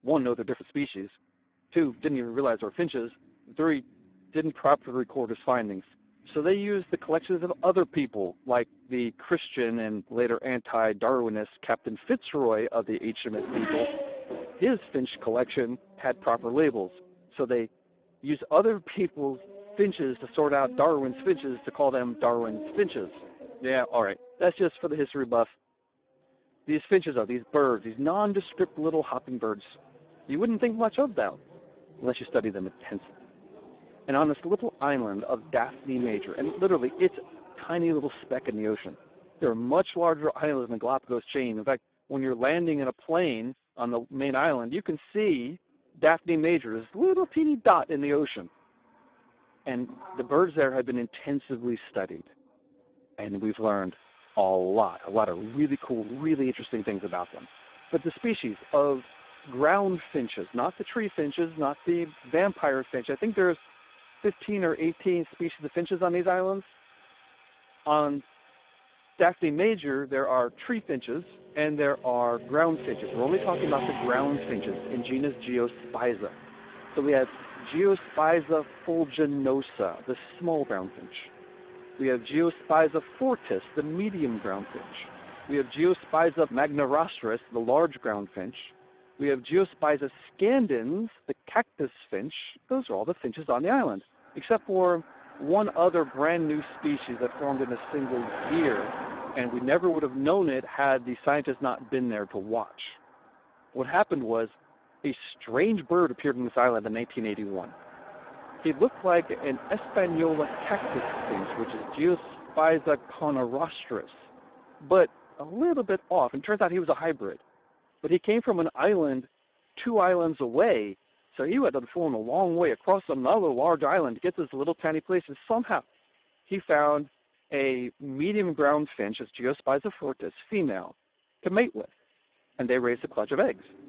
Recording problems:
phone-call audio; poor line
traffic noise; noticeable; throughout; 15 dB below the speech

